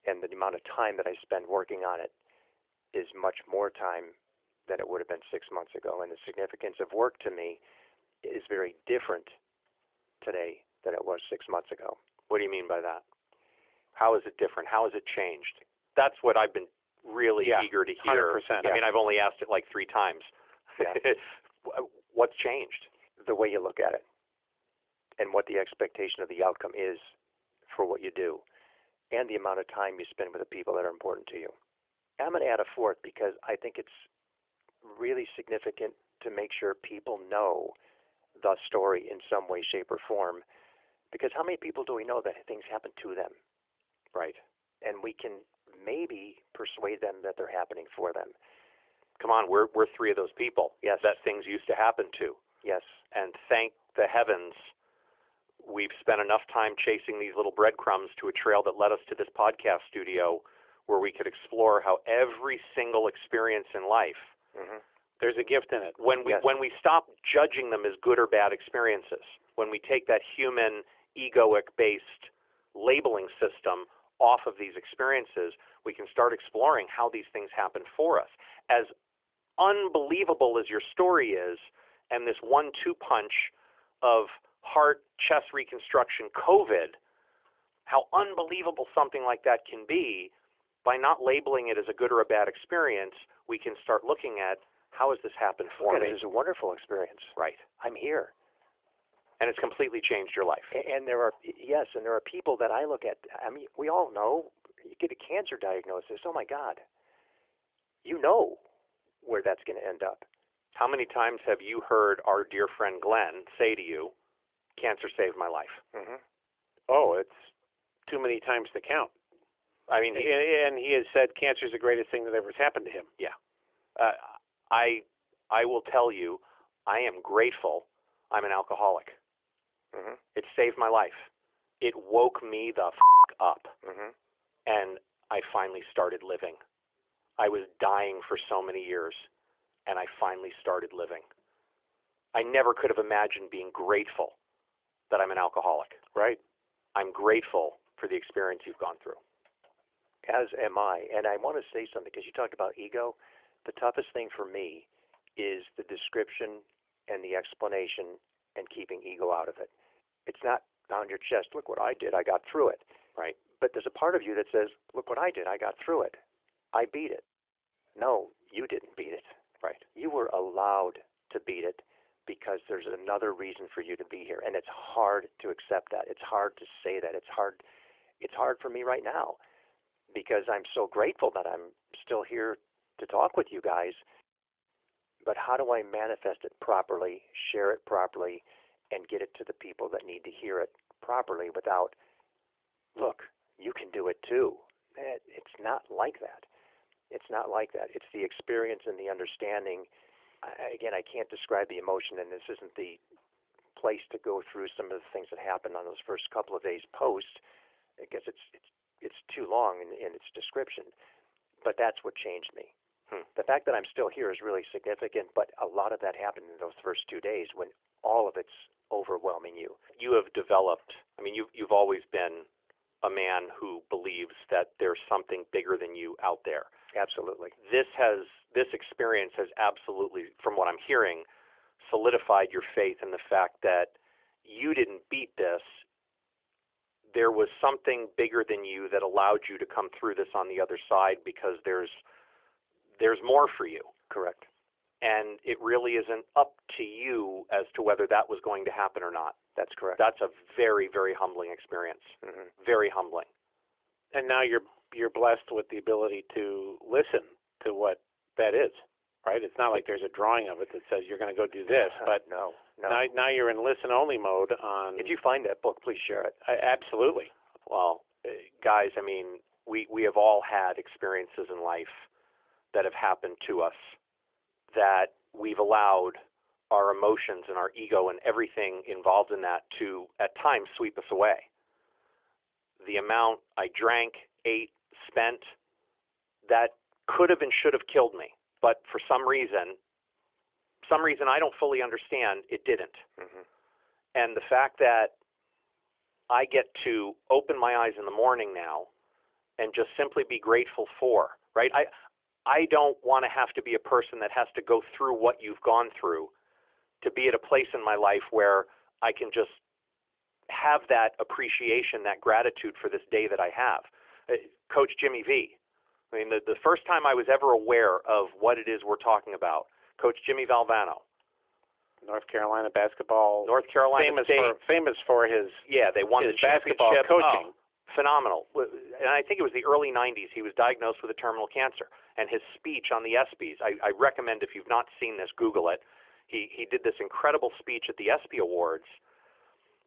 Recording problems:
phone-call audio; nothing above 3.5 kHz

